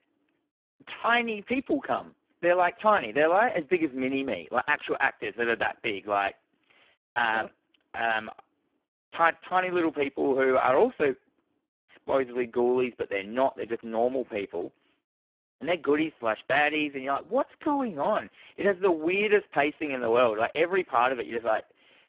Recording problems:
phone-call audio; poor line

